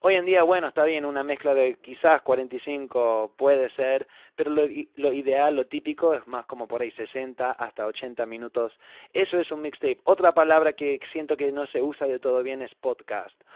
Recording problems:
phone-call audio

